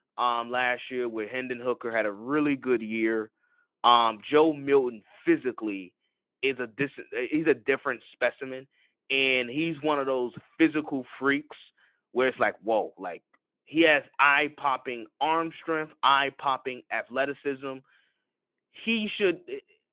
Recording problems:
phone-call audio; nothing above 3.5 kHz

